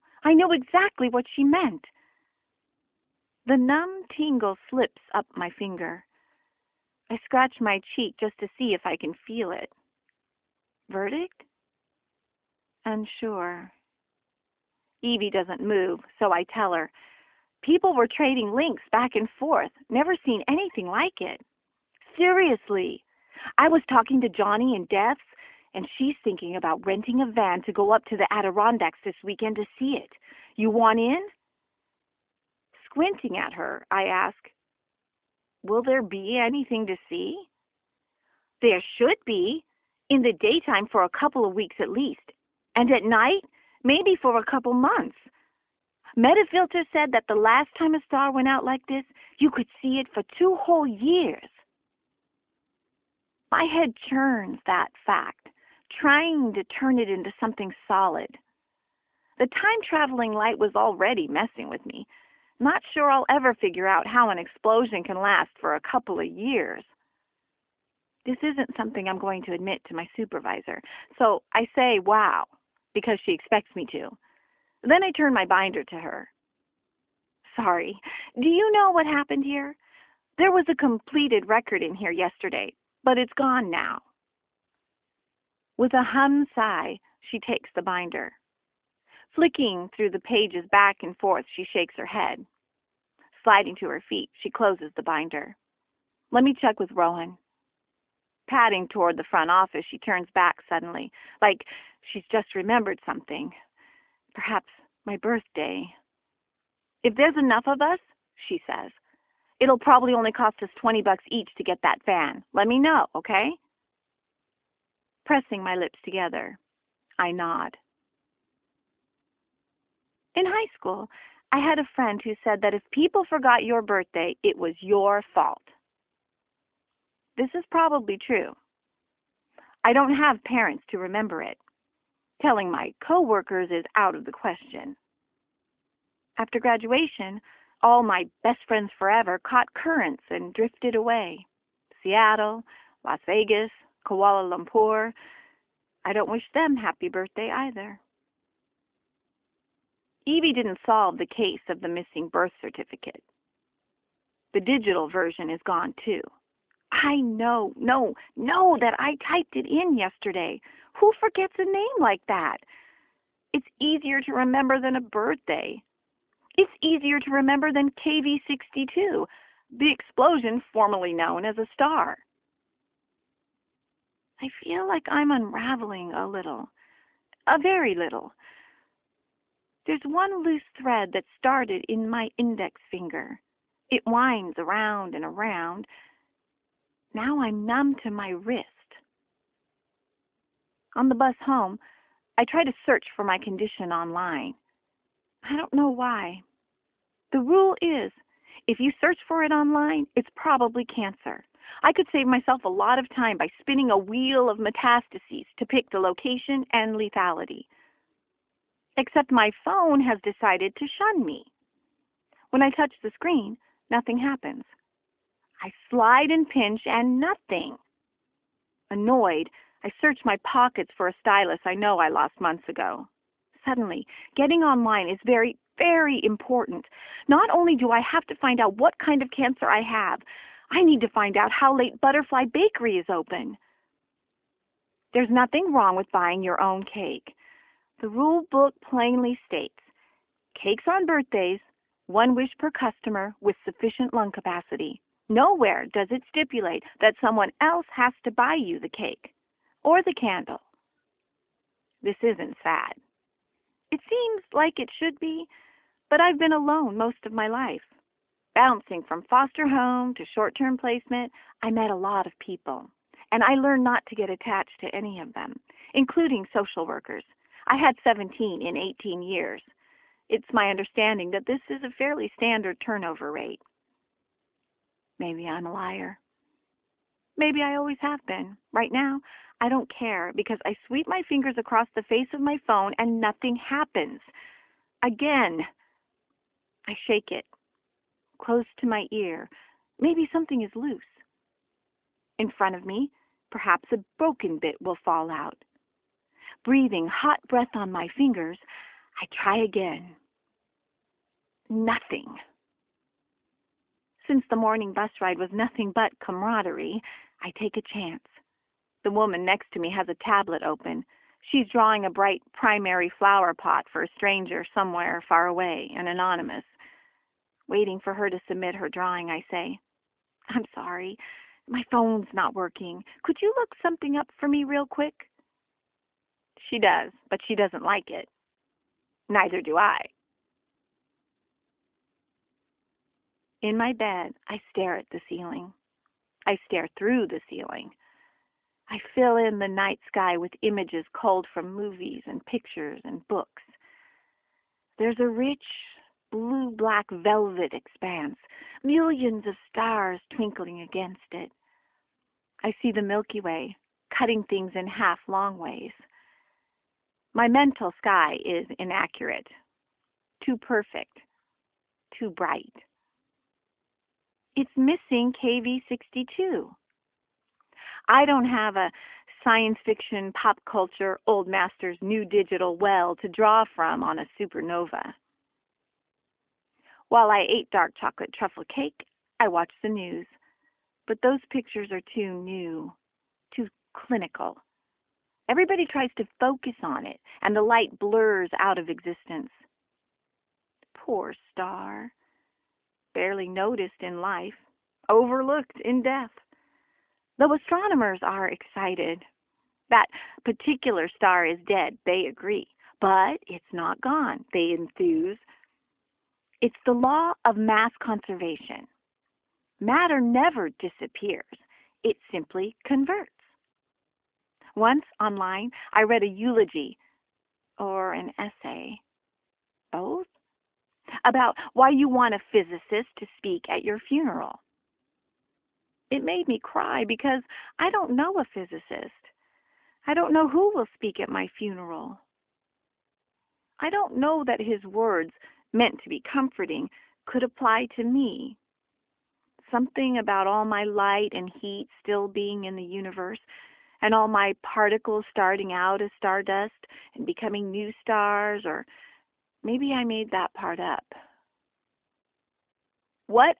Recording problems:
phone-call audio; nothing above 3.5 kHz

